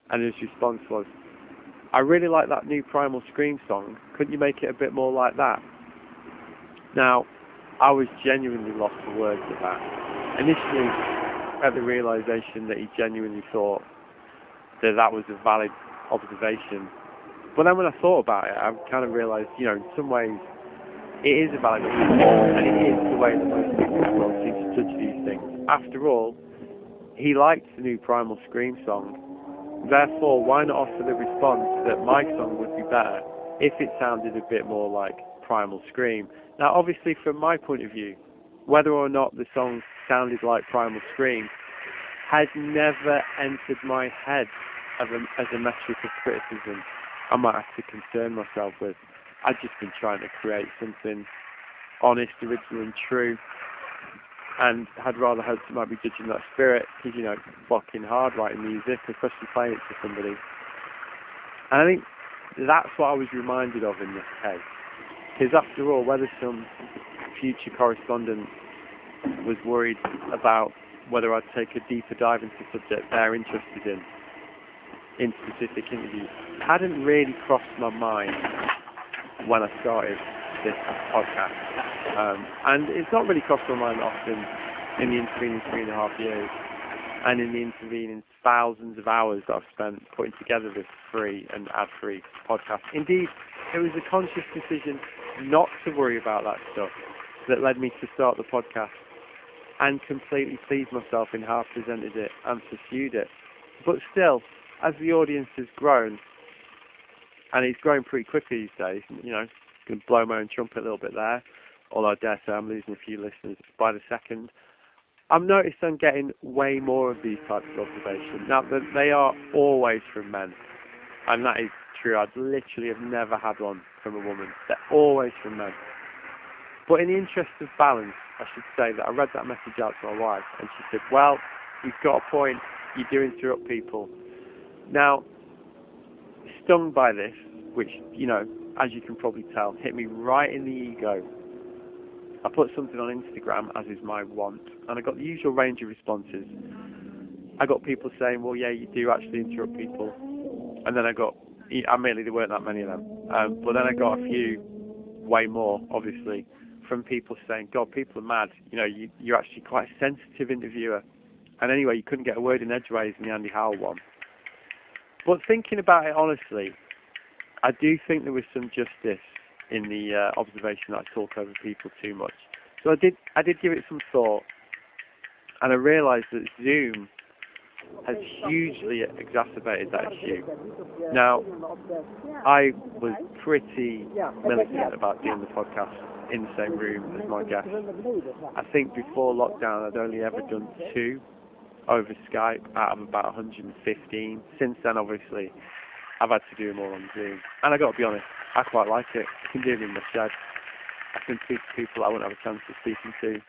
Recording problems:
phone-call audio
traffic noise; loud; throughout; 9 dB below the speech

